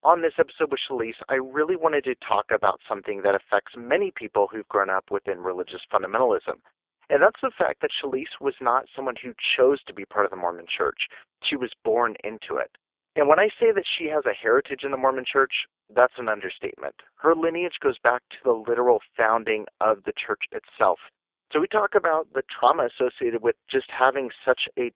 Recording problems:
phone-call audio; poor line

